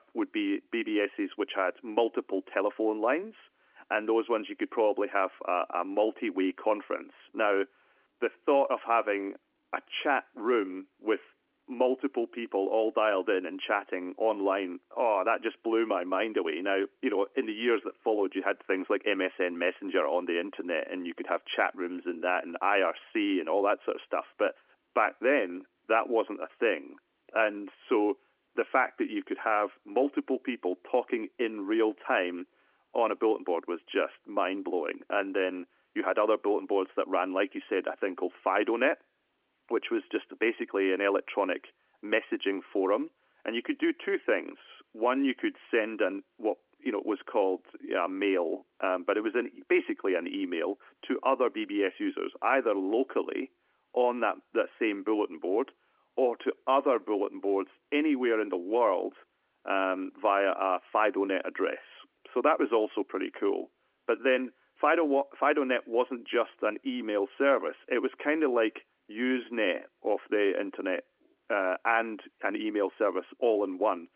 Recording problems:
phone-call audio

